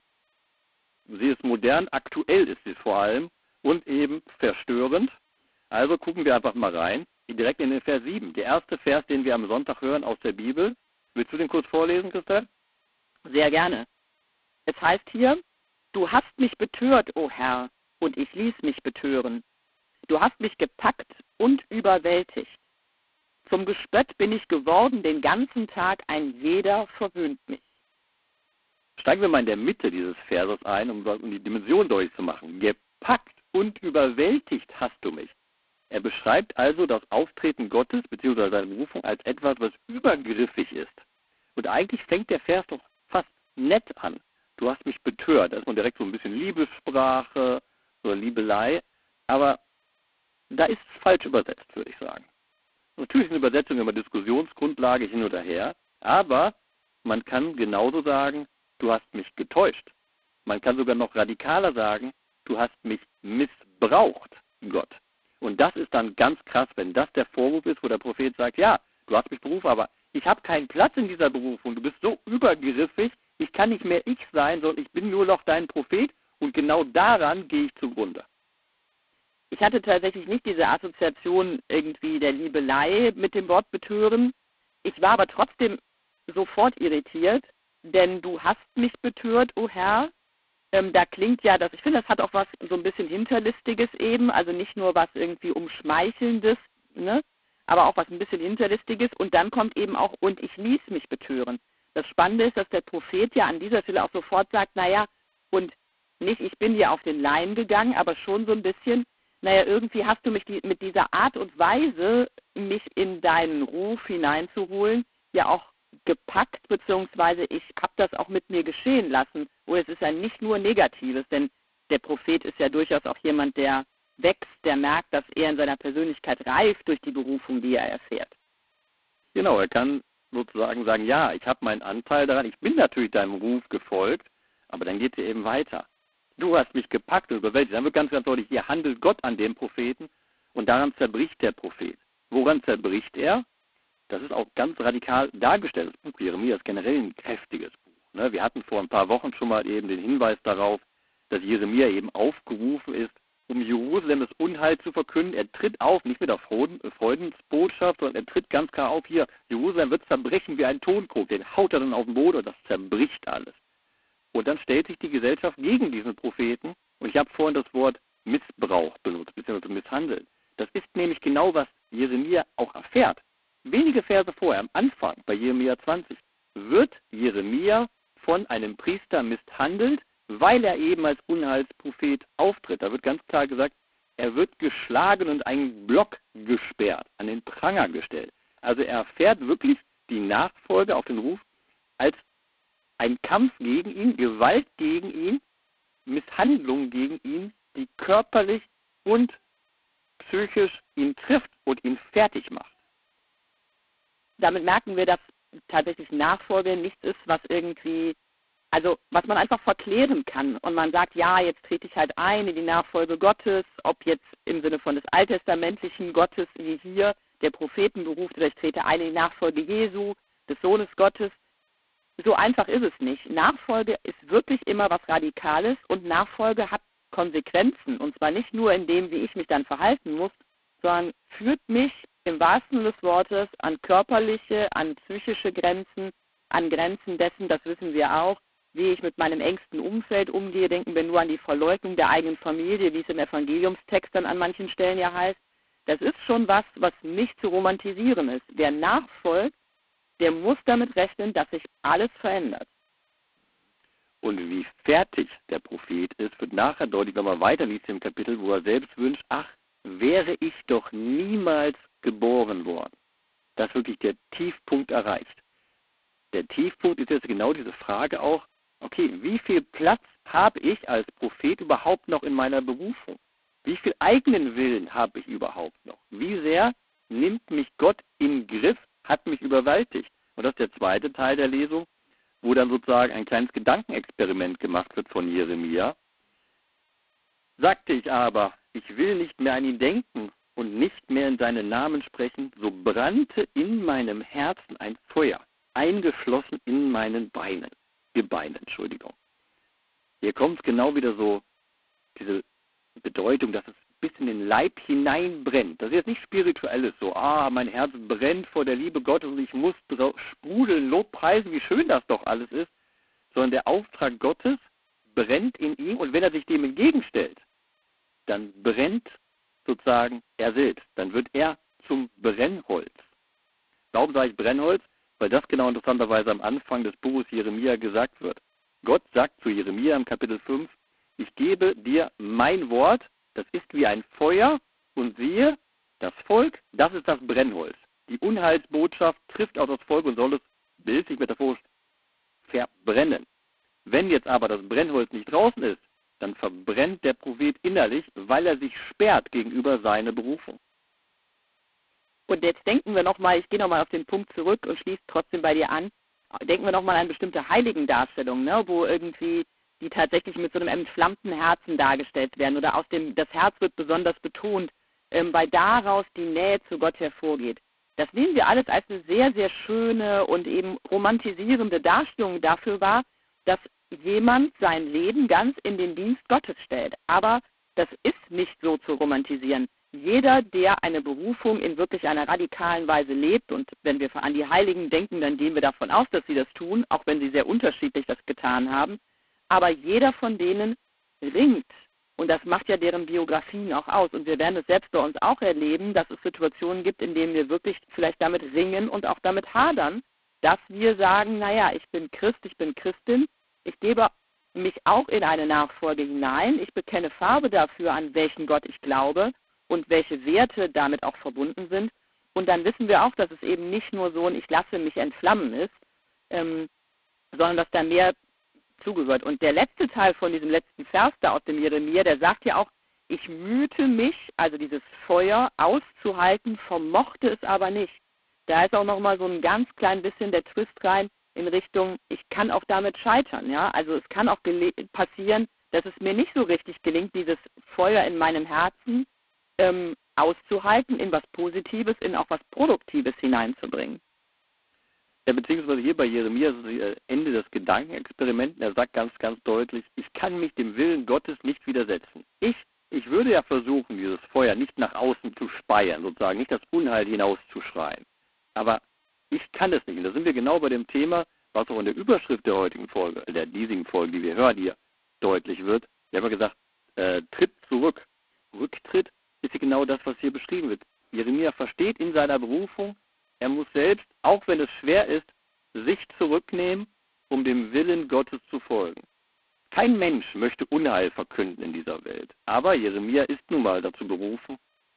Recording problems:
phone-call audio; poor line; nothing above 4 kHz

